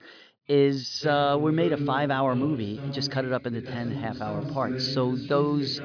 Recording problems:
high frequencies cut off; noticeable; nothing above 5.5 kHz
voice in the background; loud; throughout; 9 dB below the speech

